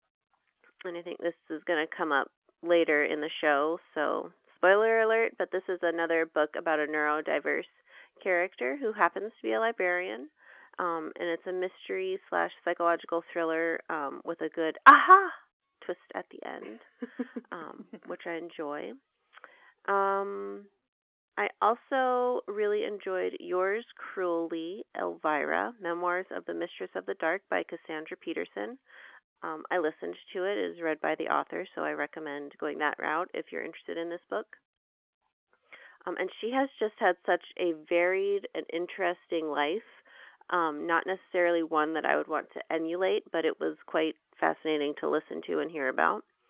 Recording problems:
phone-call audio

